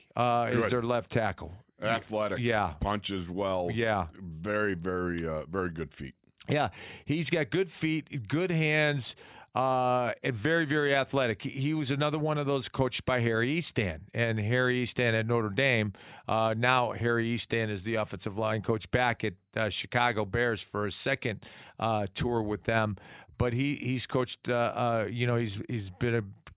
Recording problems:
high frequencies cut off; severe; nothing above 4 kHz

